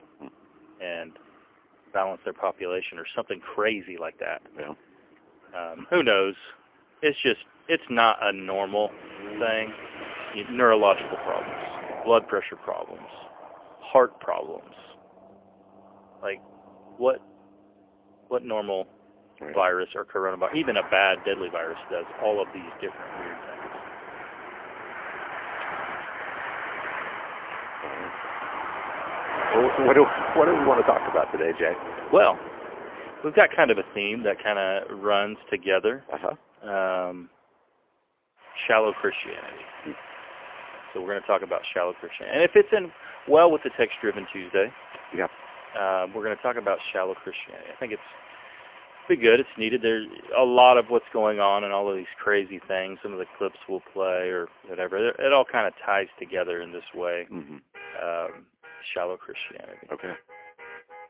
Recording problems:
phone-call audio; poor line; nothing above 3 kHz
traffic noise; noticeable; throughout; 10 dB below the speech

